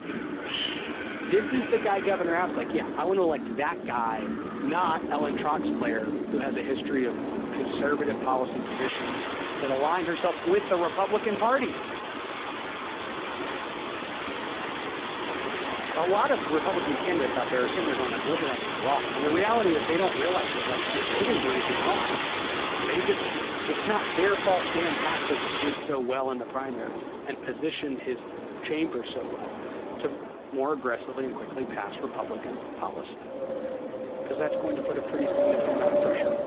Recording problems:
phone-call audio; poor line
wind in the background; loud; throughout; 2 dB below the speech

